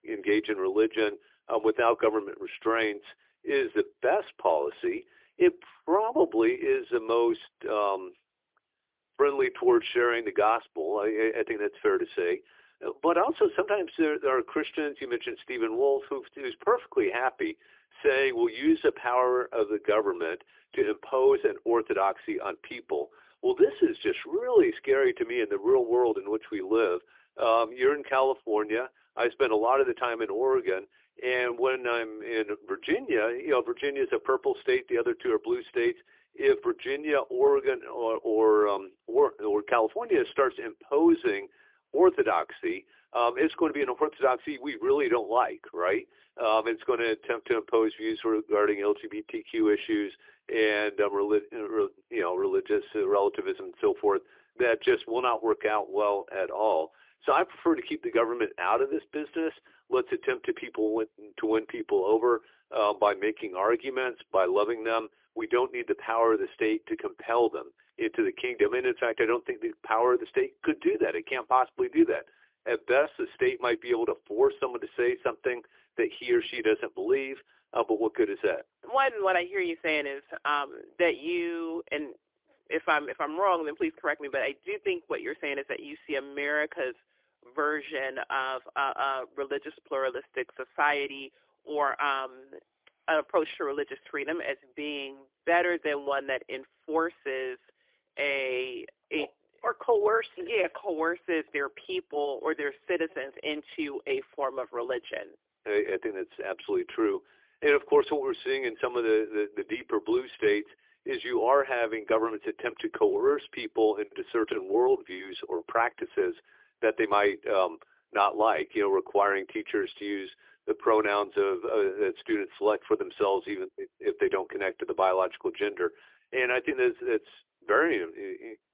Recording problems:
phone-call audio; poor line; nothing above 3.5 kHz

